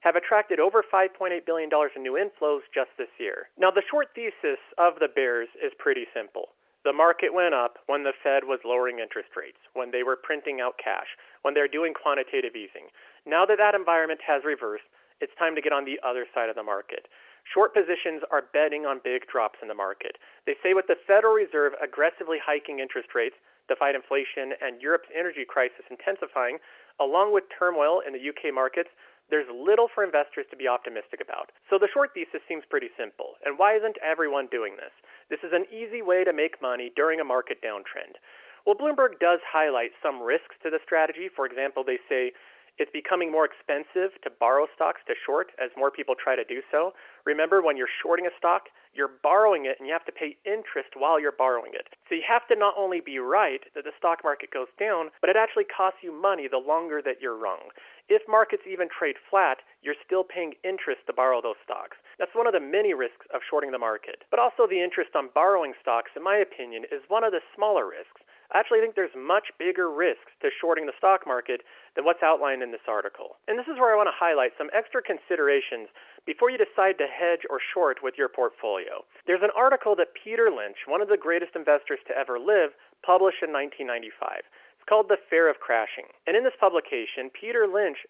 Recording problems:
phone-call audio

